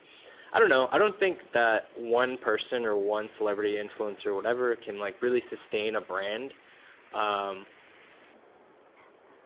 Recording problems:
phone-call audio; nothing above 3.5 kHz
wind in the background; faint; throughout; 25 dB below the speech

